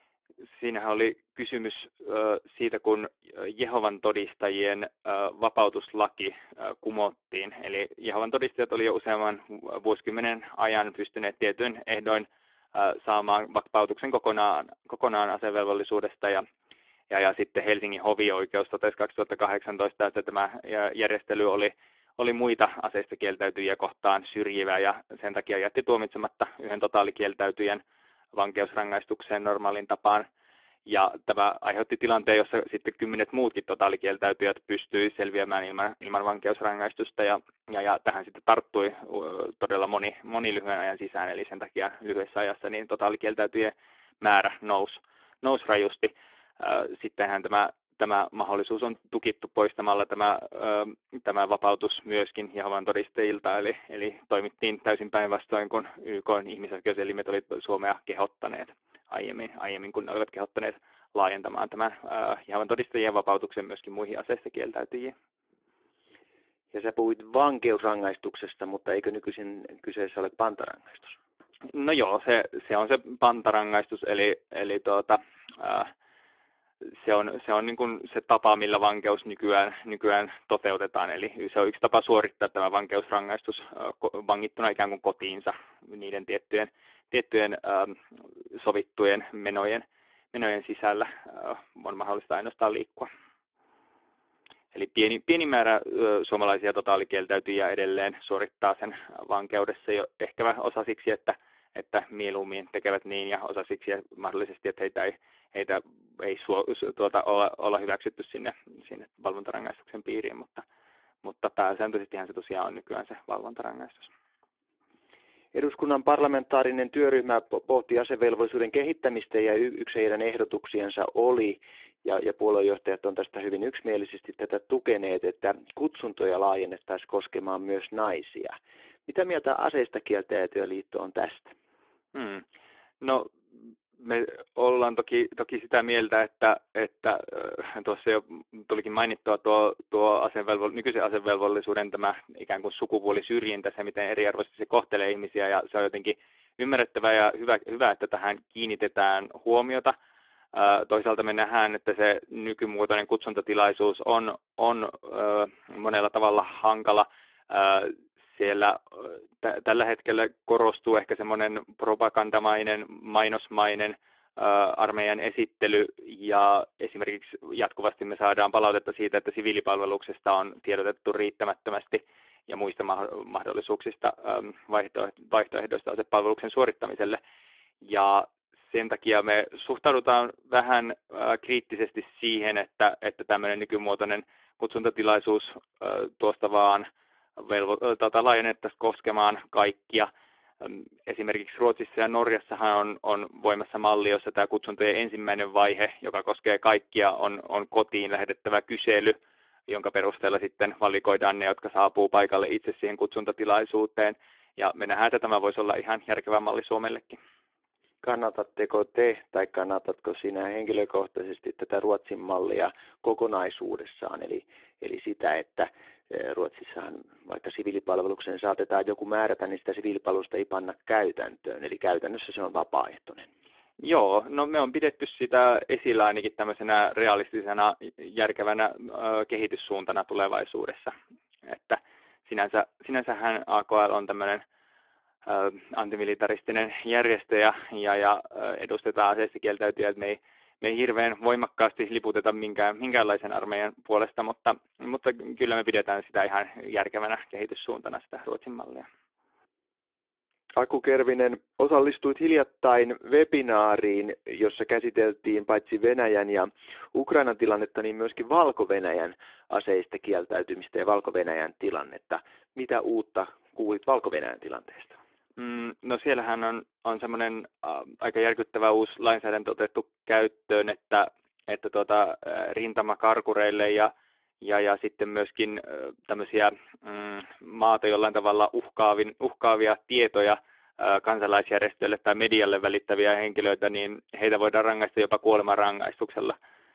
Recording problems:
phone-call audio; nothing above 3.5 kHz

